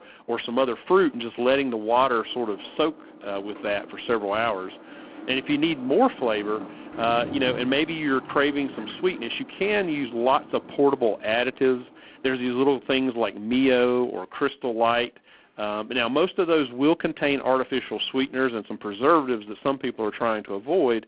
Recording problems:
phone-call audio; poor line
traffic noise; noticeable; throughout; 20 dB below the speech

